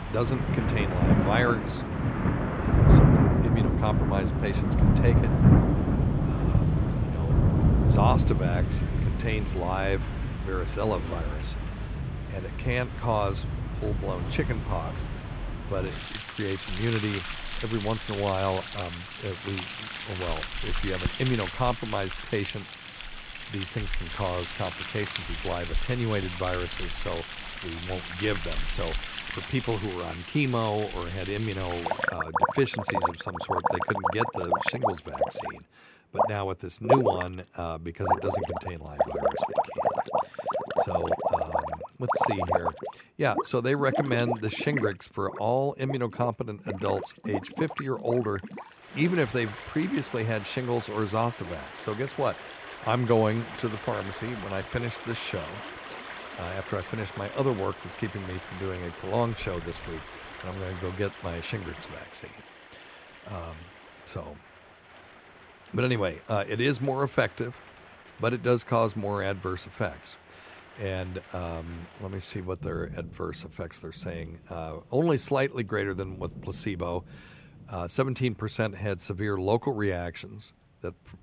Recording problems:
high frequencies cut off; severe; nothing above 4 kHz
rain or running water; very loud; throughout; 2 dB above the speech

